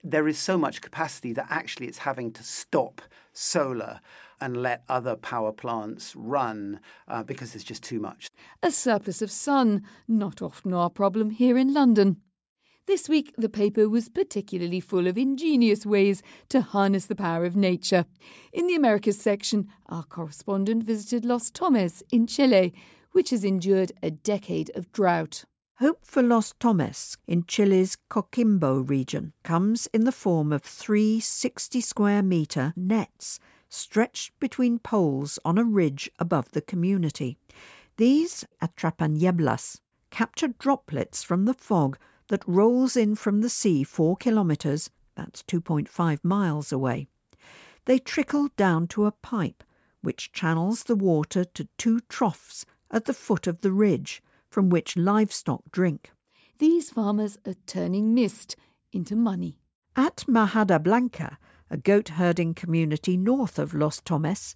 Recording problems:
high frequencies cut off; noticeable; nothing above 8 kHz

